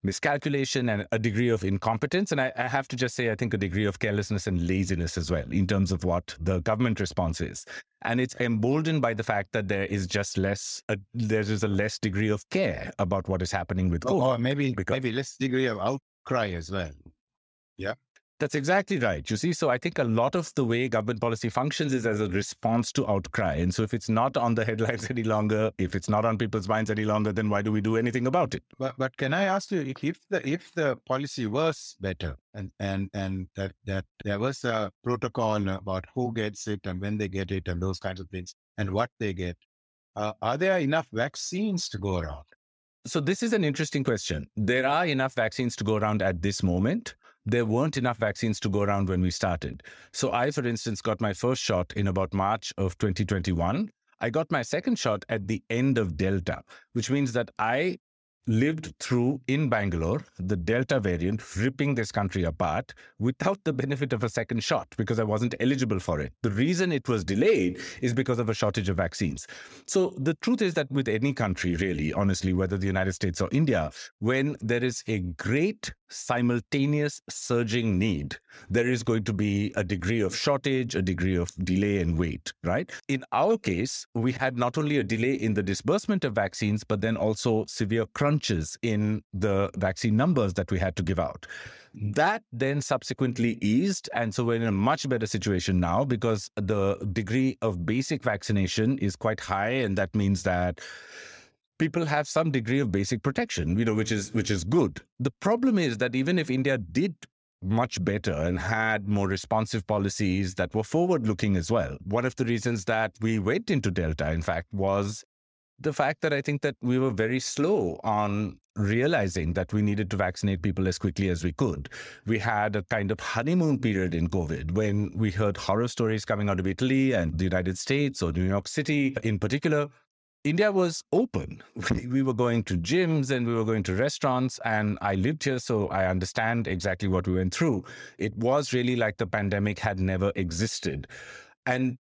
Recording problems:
high frequencies cut off; noticeable; nothing above 8 kHz

